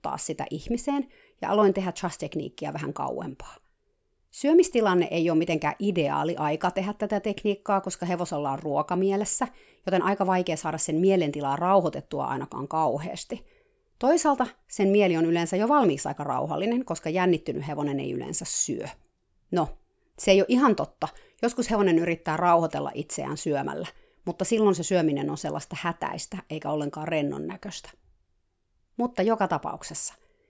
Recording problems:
high frequencies cut off; noticeable; nothing above 8 kHz

